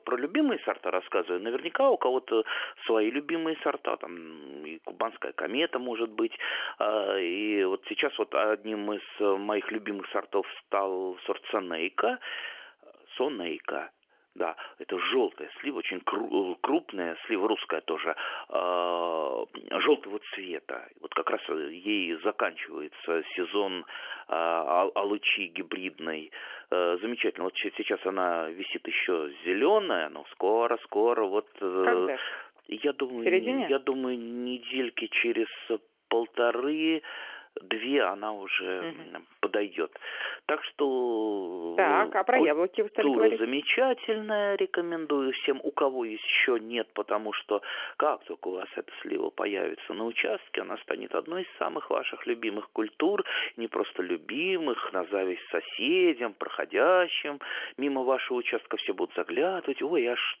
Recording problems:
phone-call audio; nothing above 3 kHz

